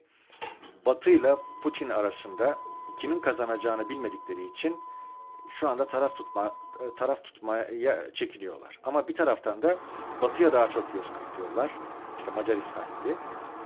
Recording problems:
phone-call audio
traffic noise; noticeable; throughout; 15 dB below the speech

